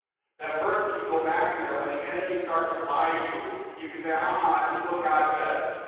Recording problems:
room echo; strong; dies away in 1.8 s
off-mic speech; far
phone-call audio
voice in the background; noticeable; throughout; 20 dB below the speech

